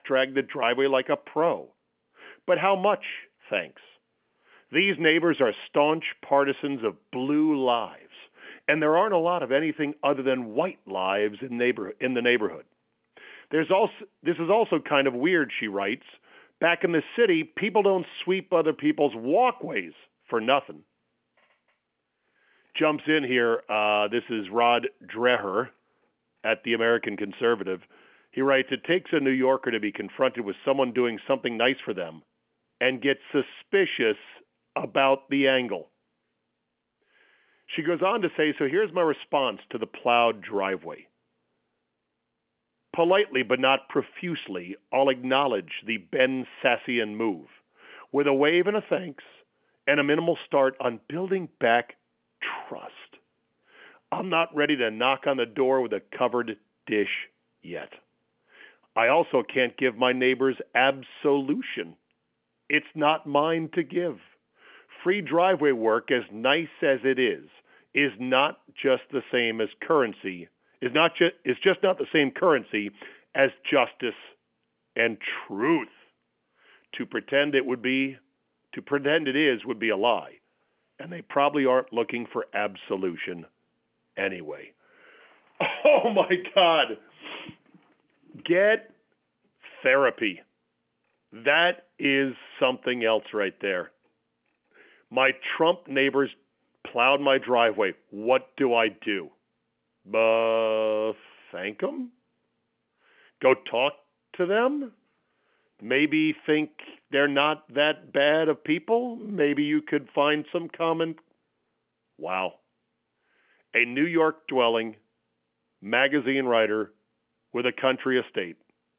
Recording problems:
phone-call audio; nothing above 3.5 kHz

